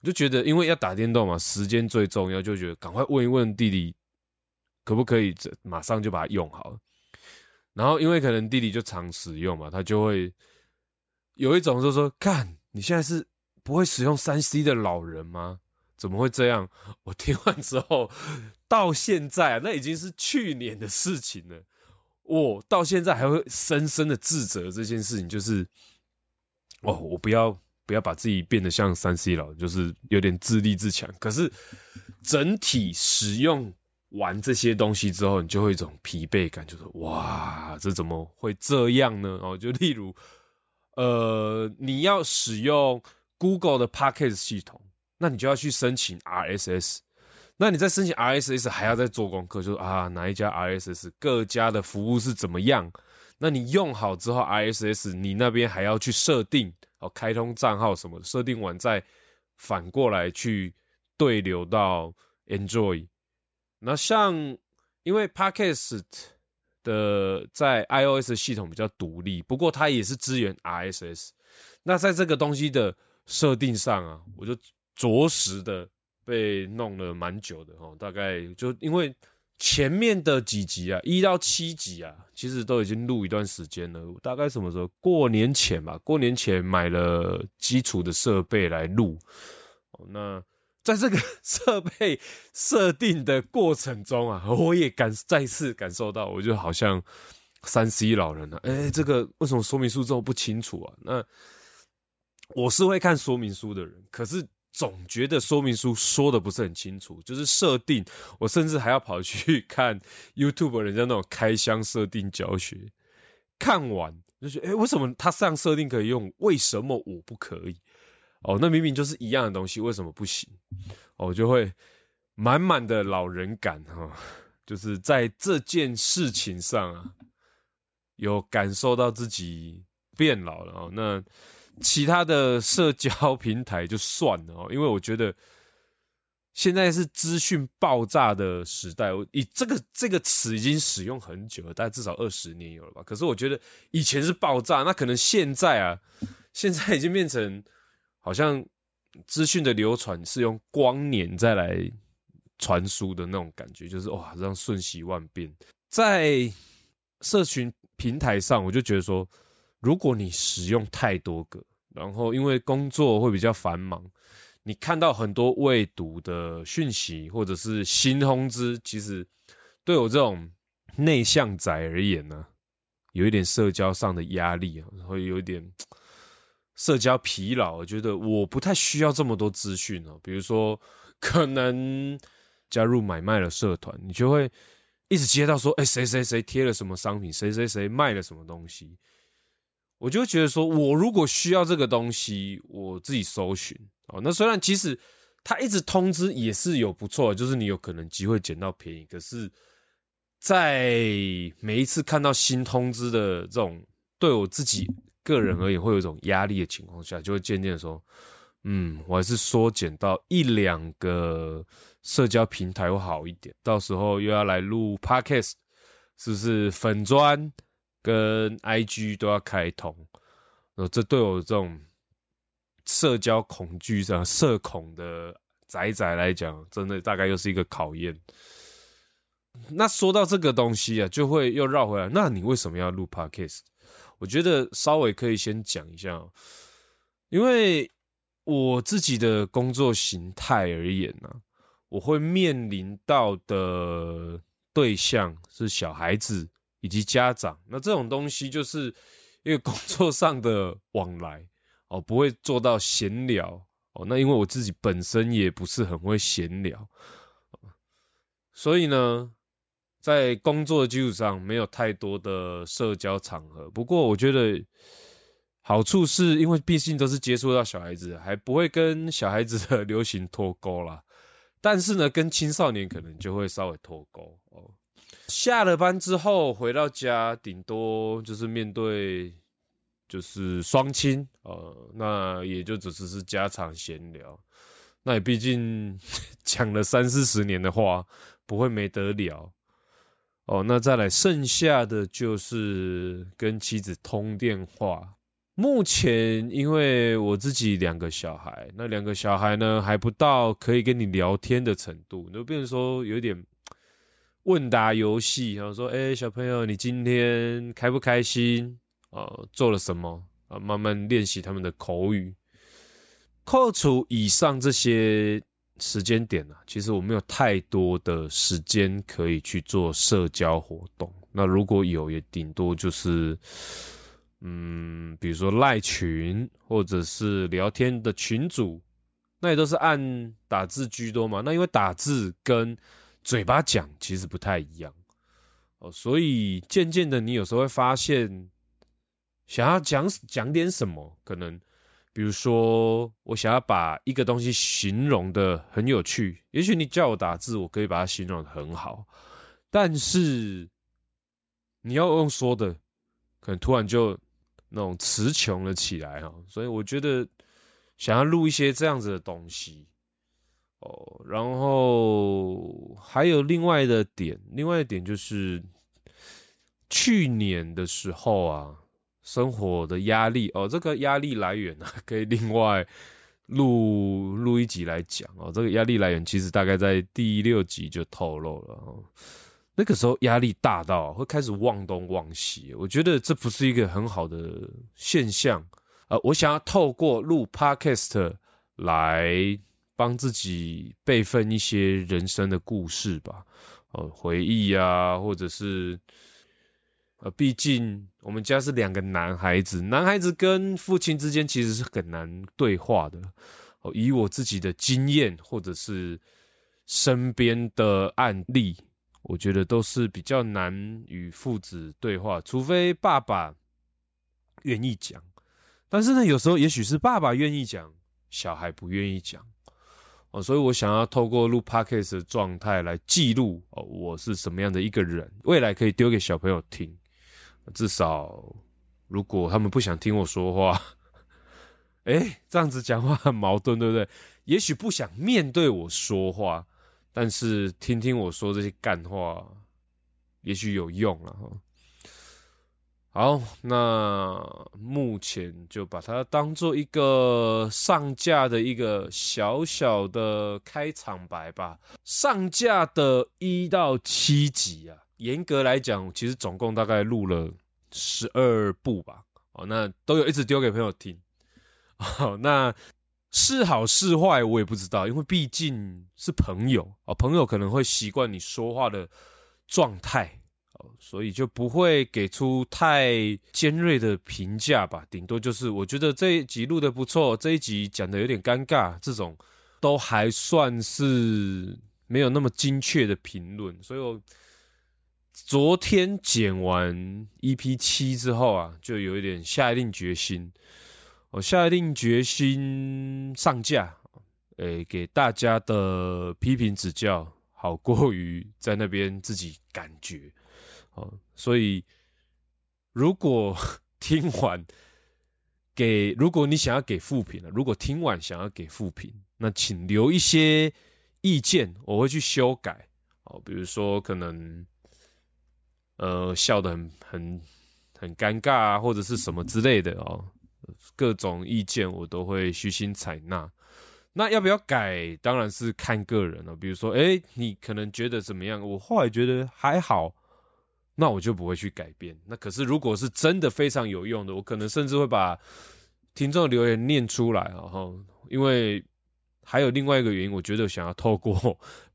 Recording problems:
high frequencies cut off; noticeable; nothing above 8 kHz

